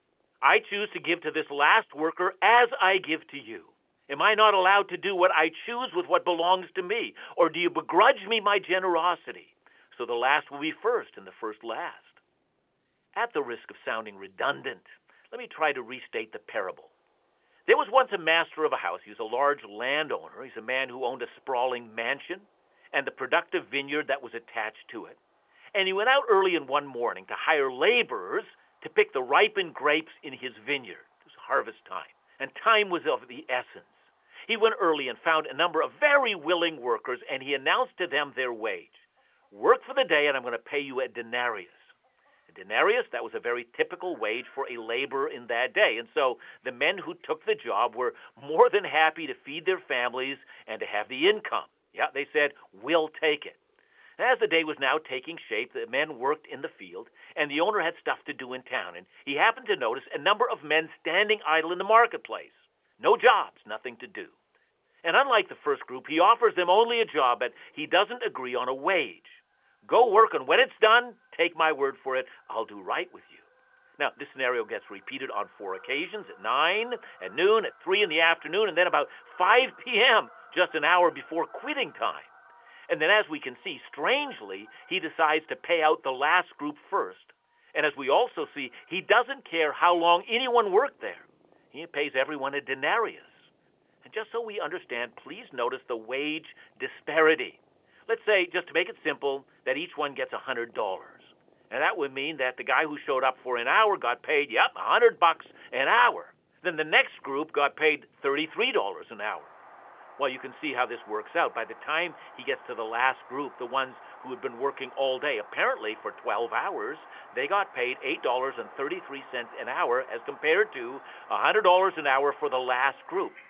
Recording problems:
phone-call audio; nothing above 3.5 kHz
animal sounds; faint; throughout; 25 dB below the speech

